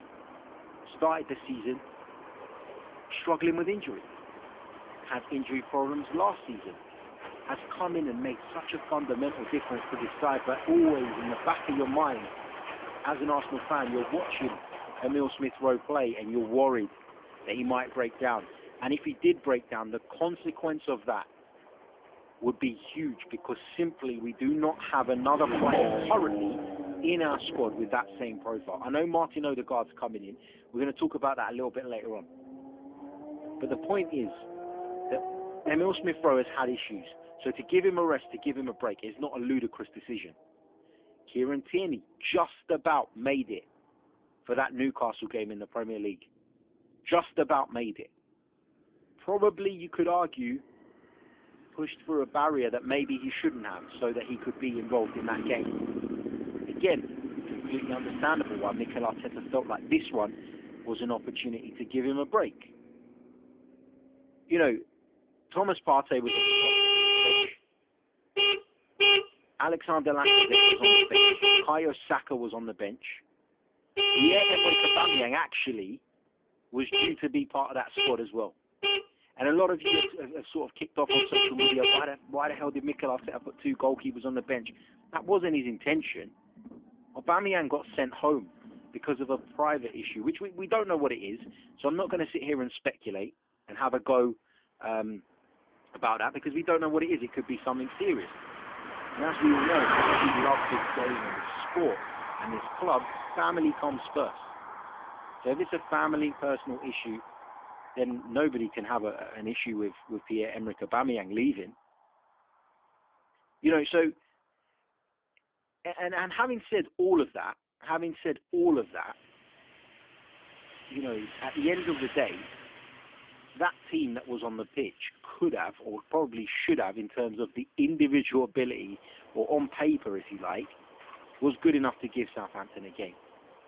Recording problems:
phone-call audio; poor line; nothing above 3.5 kHz
traffic noise; very loud; throughout; 3 dB above the speech

